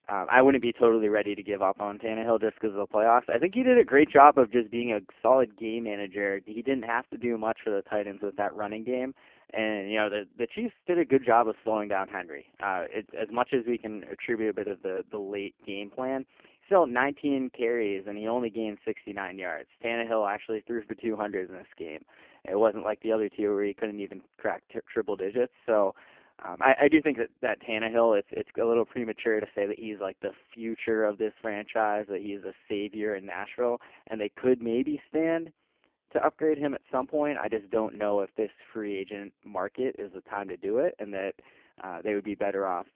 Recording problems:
phone-call audio; poor line; nothing above 3 kHz

